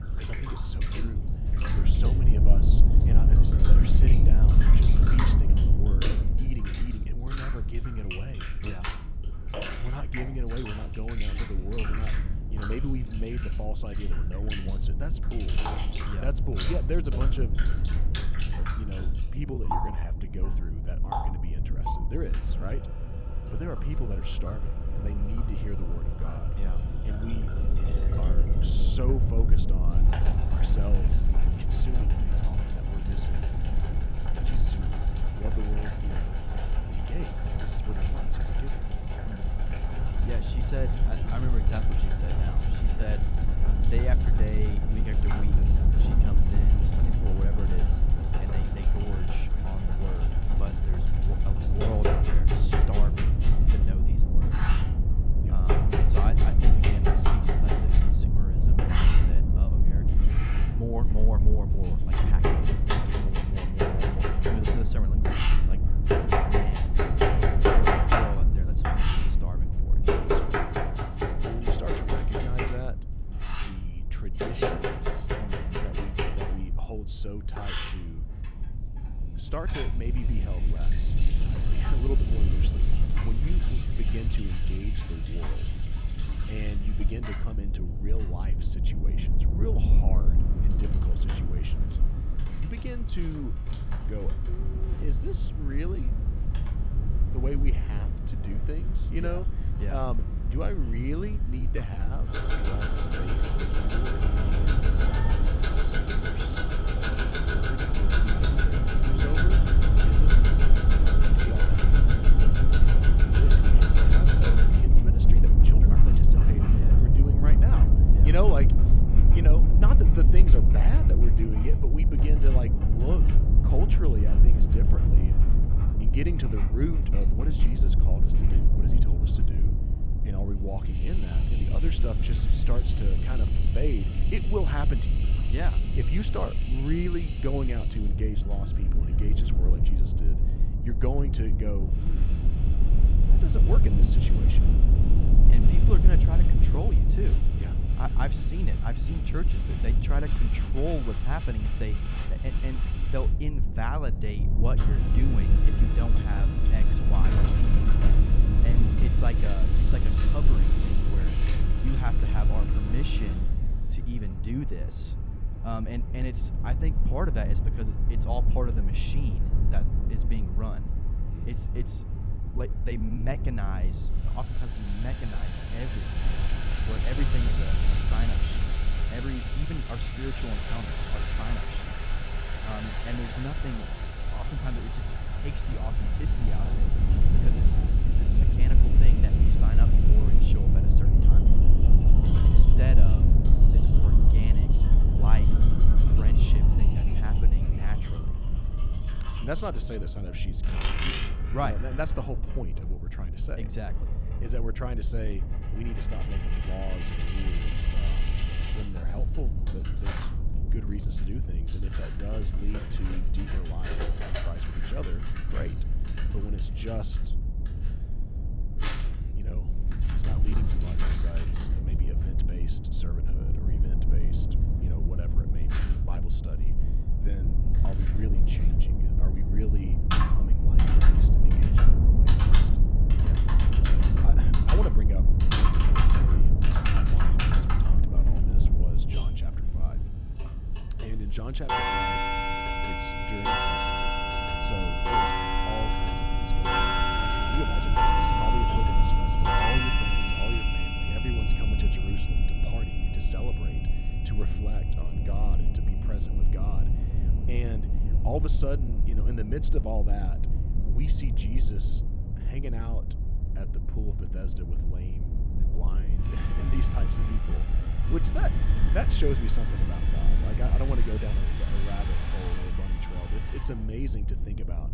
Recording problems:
high frequencies cut off; severe; nothing above 4 kHz
household noises; very loud; throughout; 3 dB above the speech
low rumble; loud; throughout; 2 dB below the speech
uneven, jittery; strongly; from 19 s to 4:28

